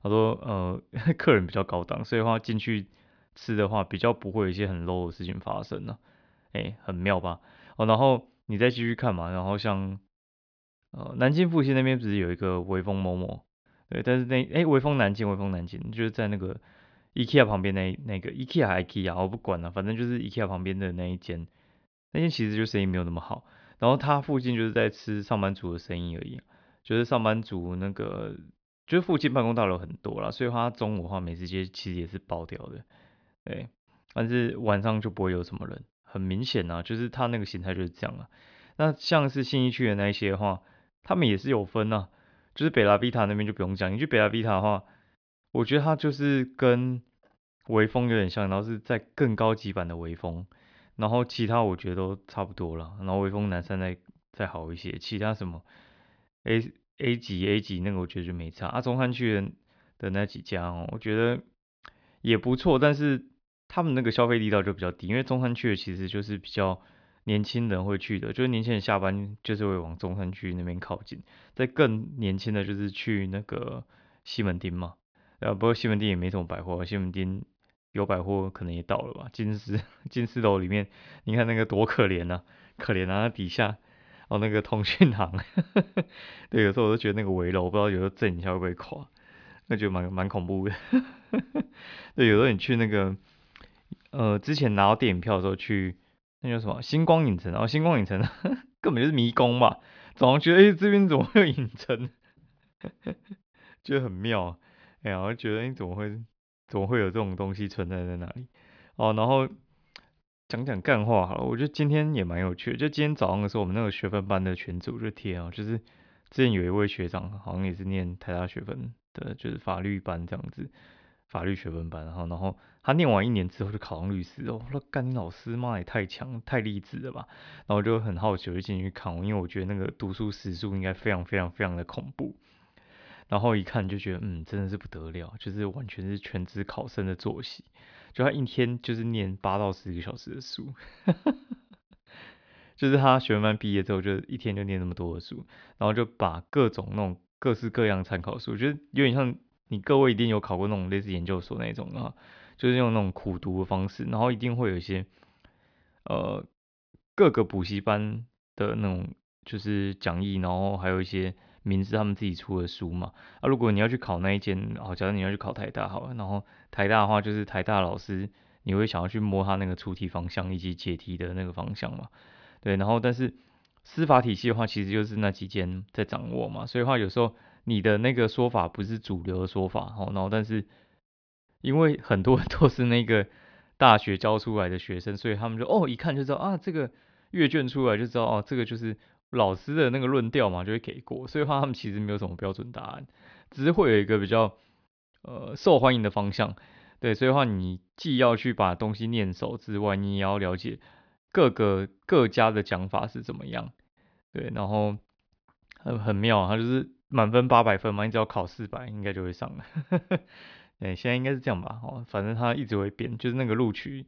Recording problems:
high frequencies cut off; noticeable; nothing above 5.5 kHz

